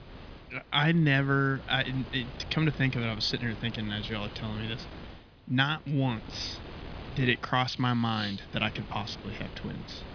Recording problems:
high frequencies cut off; noticeable; nothing above 5.5 kHz
wind noise on the microphone; occasional gusts; 15 dB below the speech

